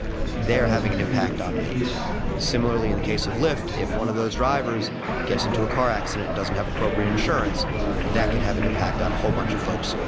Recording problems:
high frequencies cut off; noticeable; nothing above 8 kHz
murmuring crowd; loud; throughout; as loud as the speech
rain or running water; noticeable; throughout; 20 dB below the speech
low rumble; faint; until 4 s and from 5 s on; 25 dB below the speech

